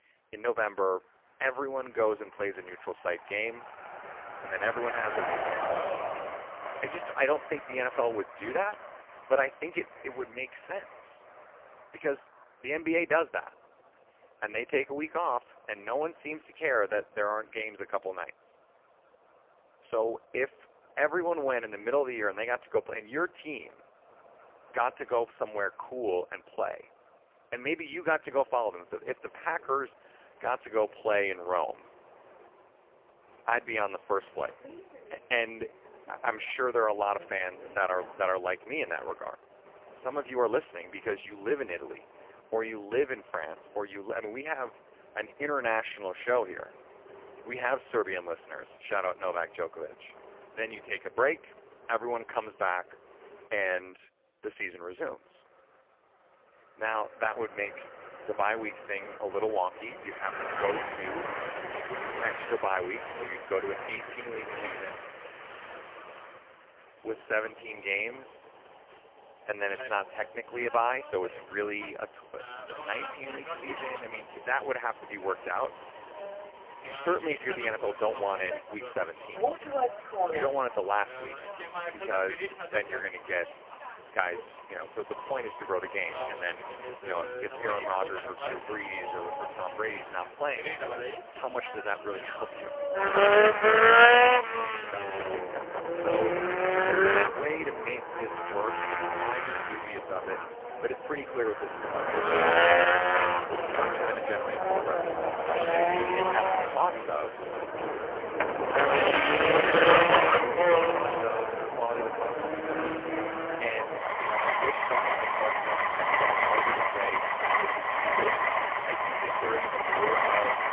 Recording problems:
phone-call audio; poor line
traffic noise; very loud; throughout; 5 dB above the speech

